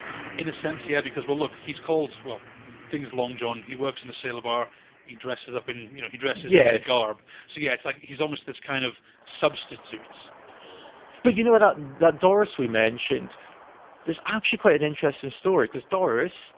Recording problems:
phone-call audio; poor line
traffic noise; faint; throughout; 20 dB below the speech

